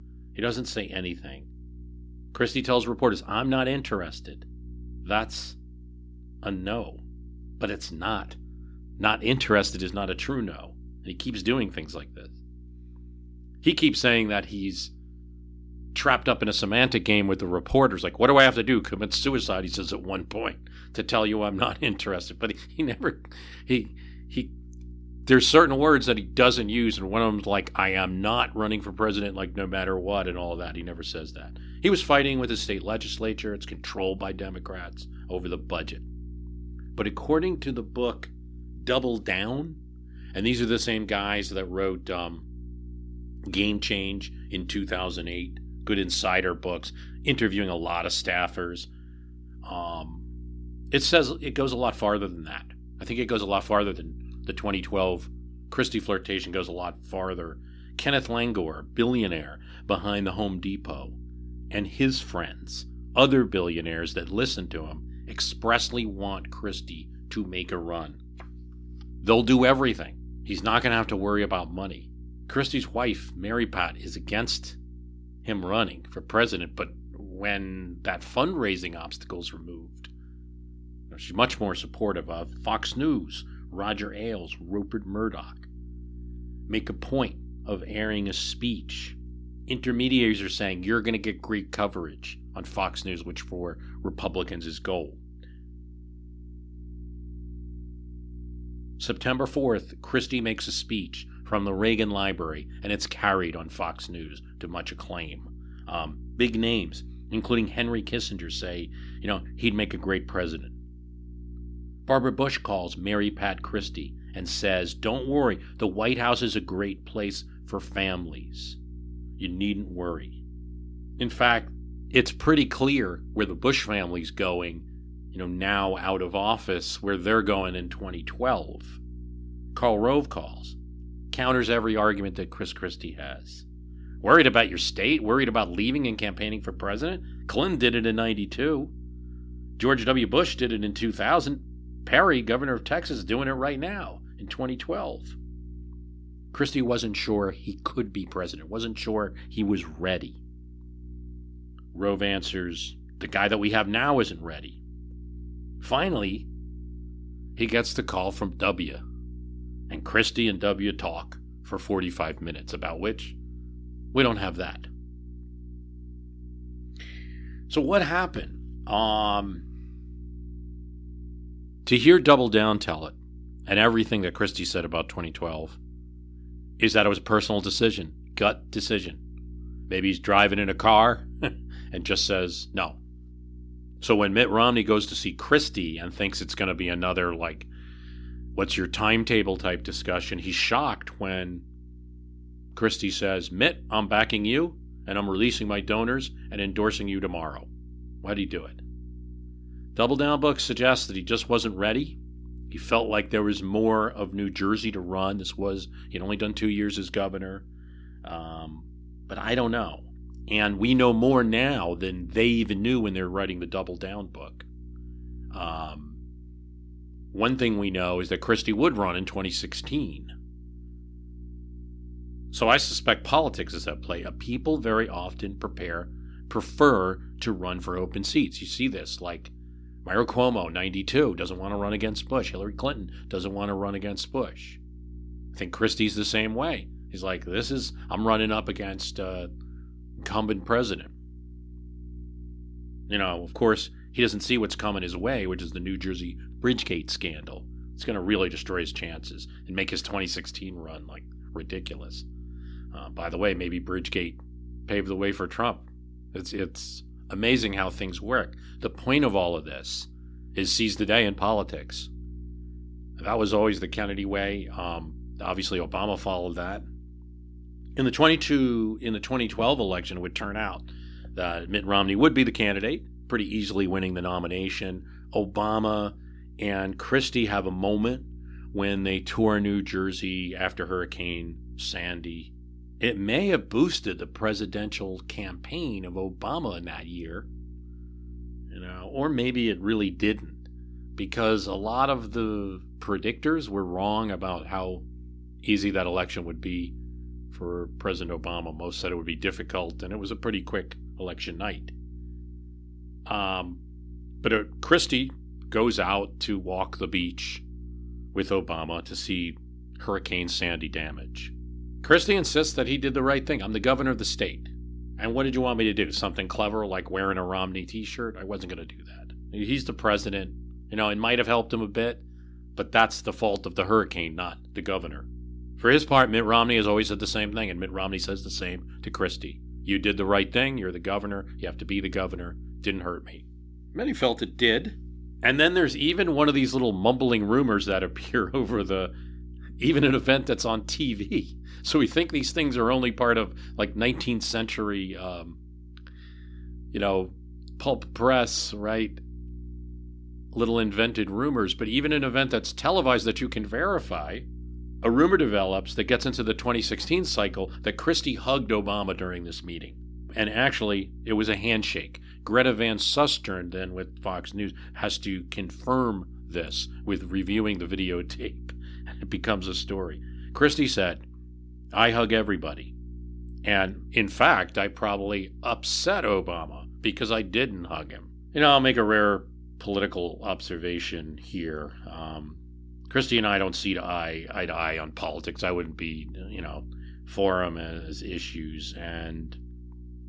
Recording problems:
high frequencies cut off; noticeable; nothing above 8 kHz
electrical hum; faint; throughout; 60 Hz, 30 dB below the speech

